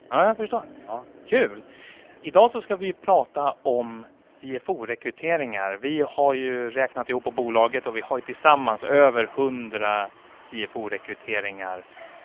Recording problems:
phone-call audio; poor line; nothing above 3.5 kHz
traffic noise; faint; throughout; 25 dB below the speech

